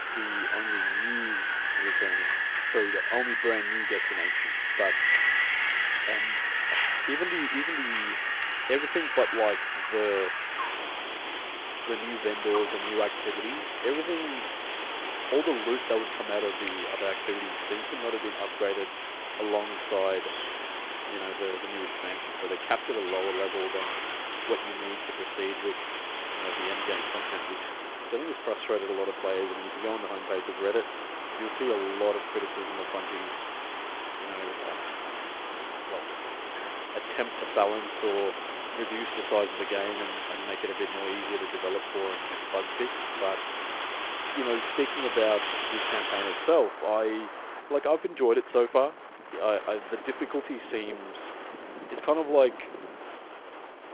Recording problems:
phone-call audio
wind in the background; very loud; throughout; as loud as the speech

